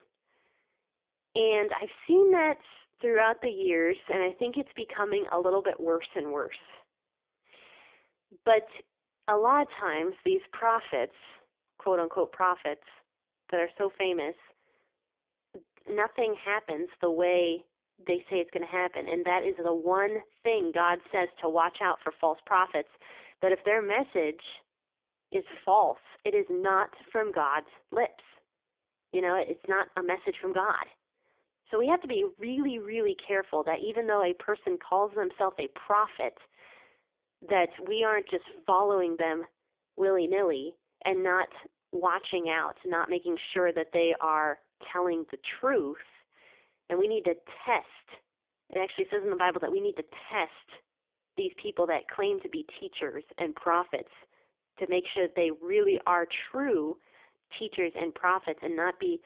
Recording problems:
phone-call audio; poor line; nothing above 3.5 kHz

